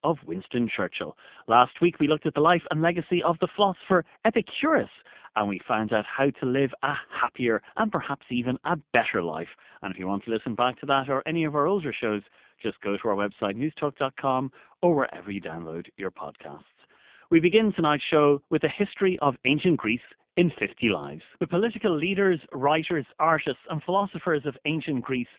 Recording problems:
phone-call audio; poor line; nothing above 3.5 kHz

